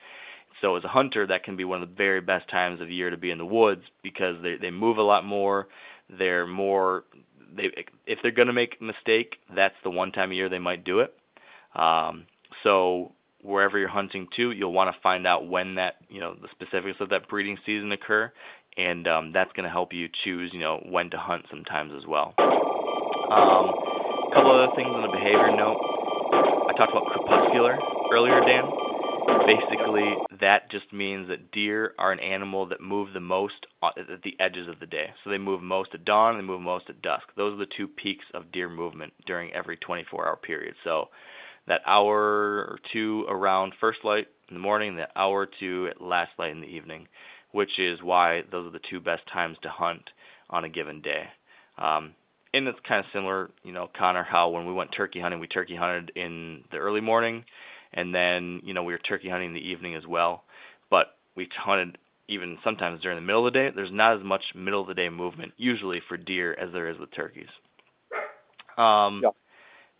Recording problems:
phone-call audio
alarm; loud; from 22 to 30 s; peak 6 dB above the speech
dog barking; noticeable; at 1:08; peak 9 dB below the speech

